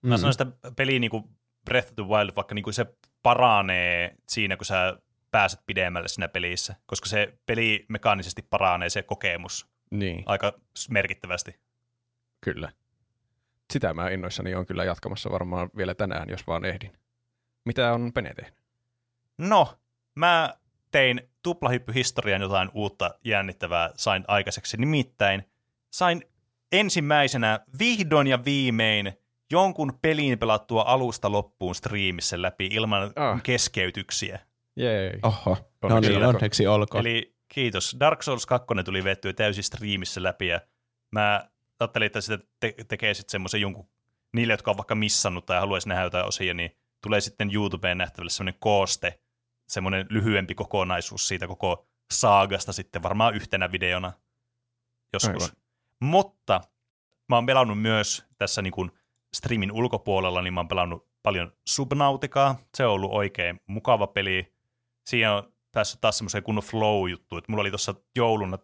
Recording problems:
high frequencies cut off; noticeable; nothing above 8 kHz

